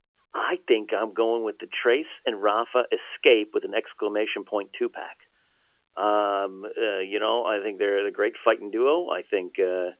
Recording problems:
phone-call audio; nothing above 3 kHz

